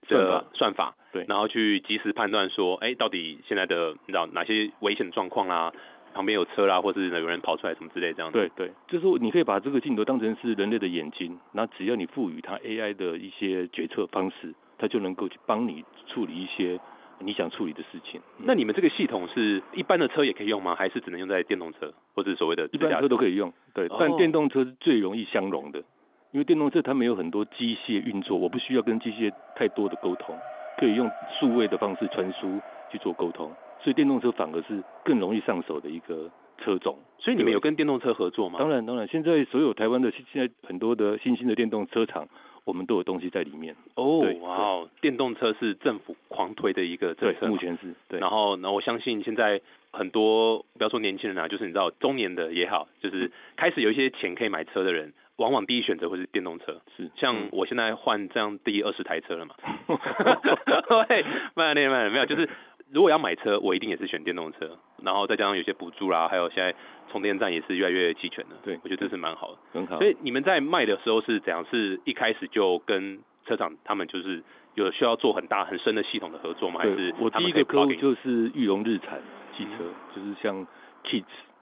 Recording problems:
phone-call audio; nothing above 3.5 kHz
traffic noise; faint; throughout; 20 dB below the speech

